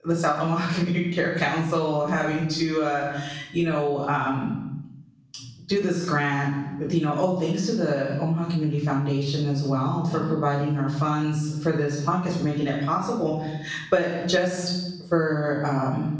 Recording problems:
off-mic speech; far
room echo; noticeable; dies away in 0.6 s
high frequencies cut off; noticeable; nothing above 8 kHz
squashed, flat; somewhat

